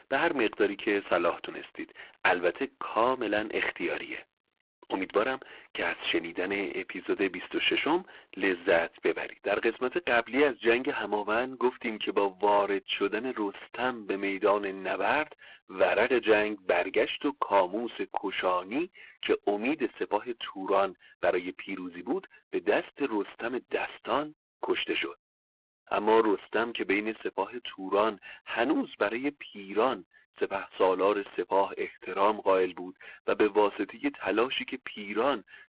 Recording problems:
phone-call audio; poor line
distortion; slight; 4% of the sound clipped

